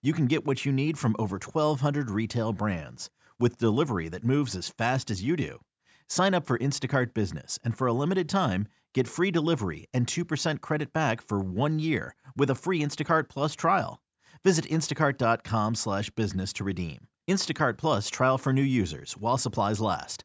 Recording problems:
high frequencies cut off; noticeable; nothing above 8 kHz

